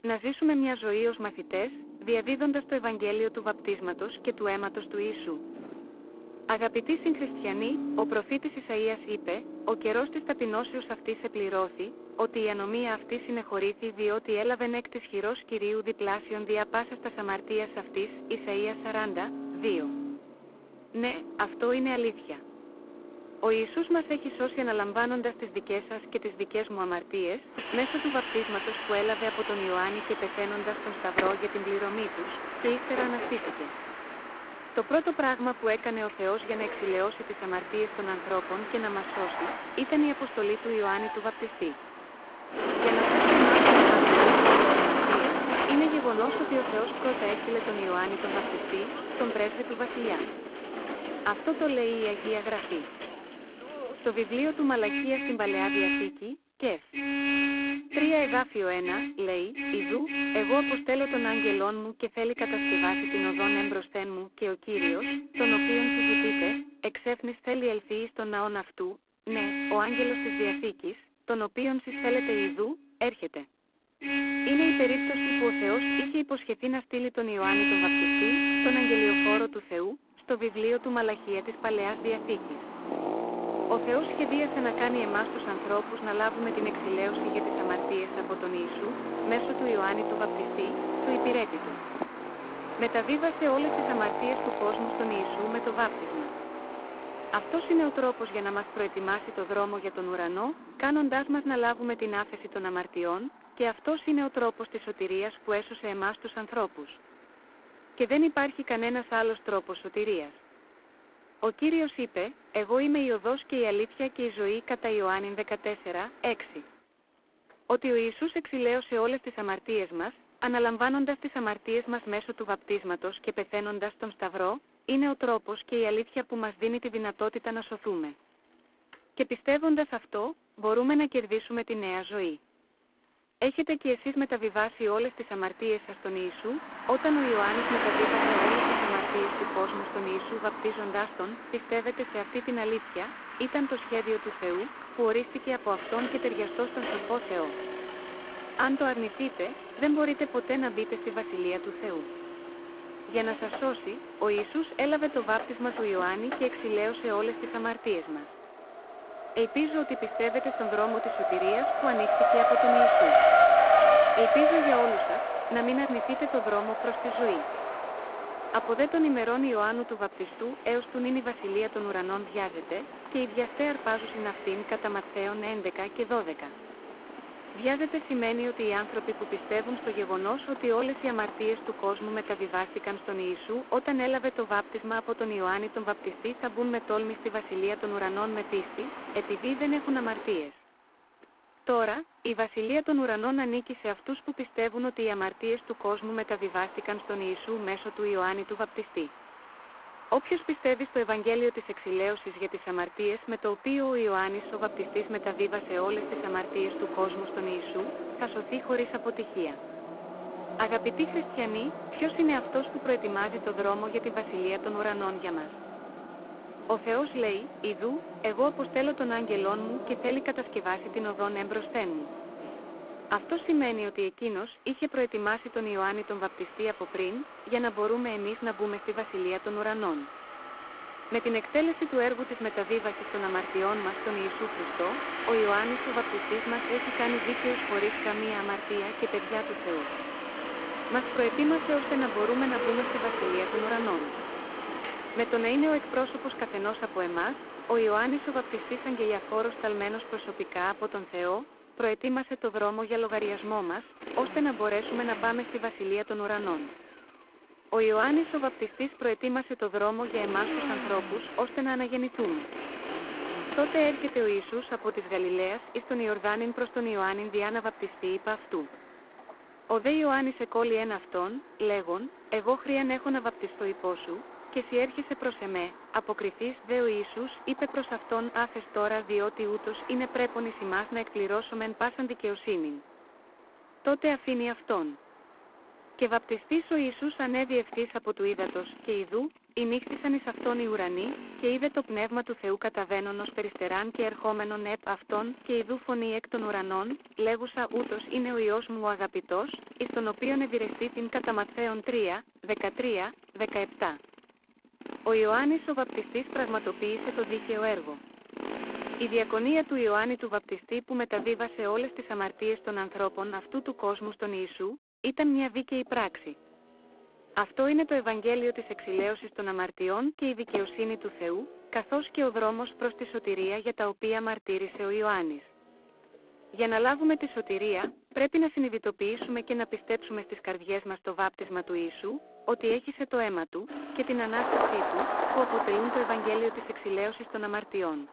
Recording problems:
phone-call audio; poor line; nothing above 3.5 kHz
traffic noise; loud; throughout; 1 dB below the speech

